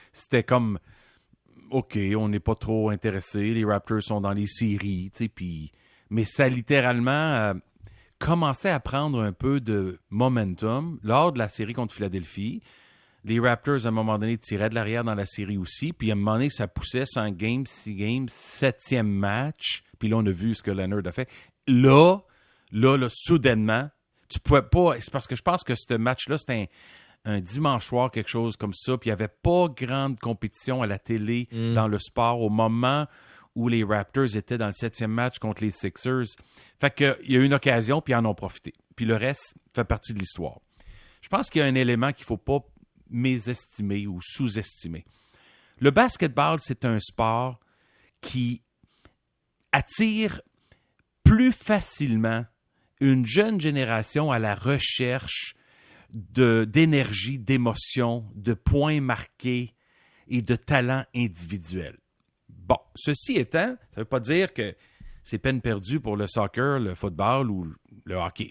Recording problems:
high frequencies cut off; severe; nothing above 4 kHz

